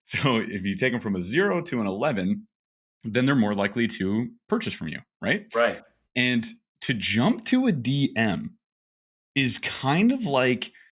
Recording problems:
high frequencies cut off; severe; nothing above 4 kHz

